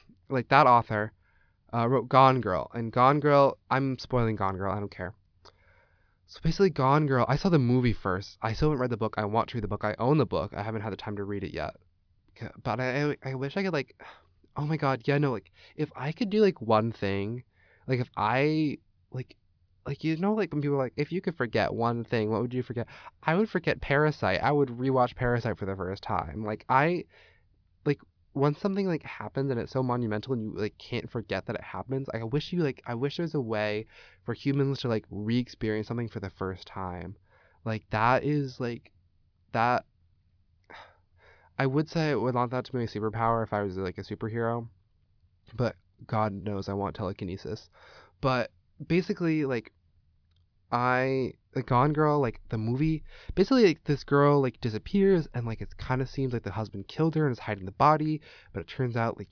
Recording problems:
high frequencies cut off; noticeable; nothing above 5.5 kHz

